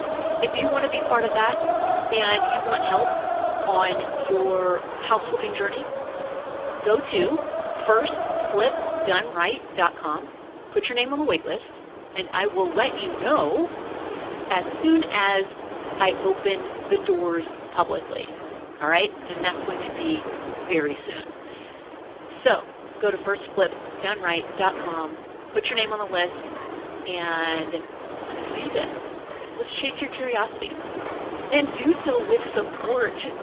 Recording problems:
phone-call audio; poor line; nothing above 3.5 kHz
wind in the background; loud; throughout; 6 dB below the speech

